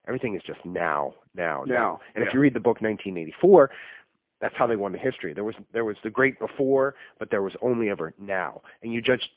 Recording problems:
phone-call audio; poor line; nothing above 3.5 kHz

